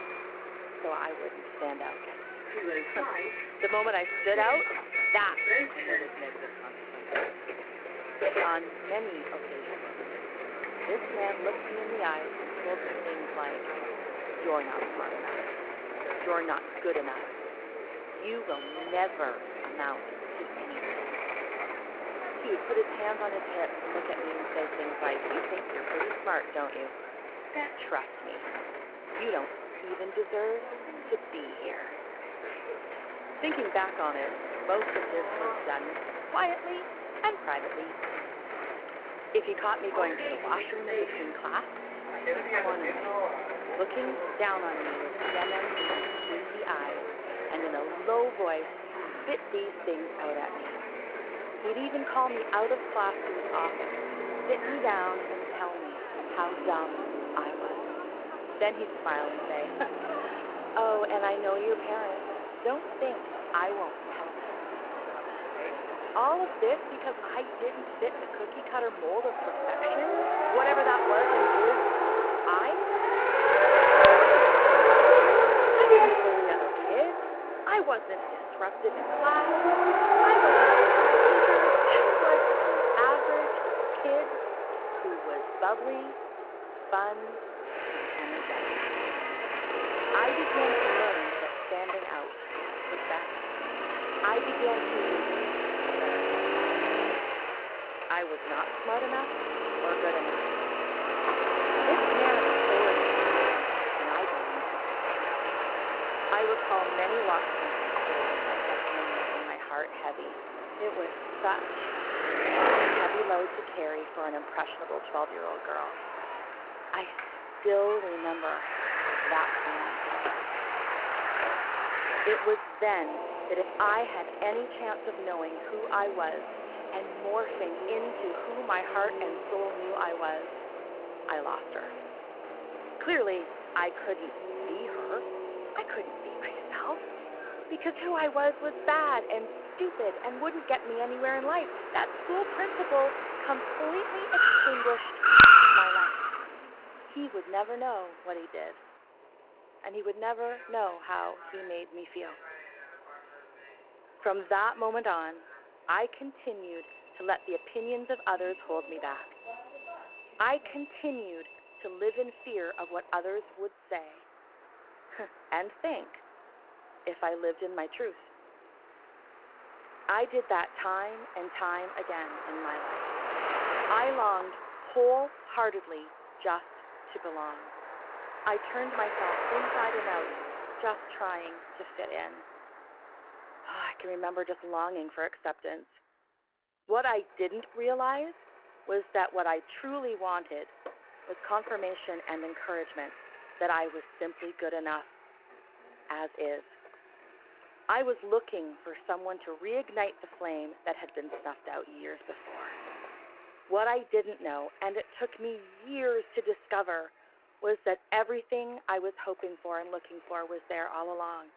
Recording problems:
phone-call audio
traffic noise; very loud; throughout; 4 dB above the speech

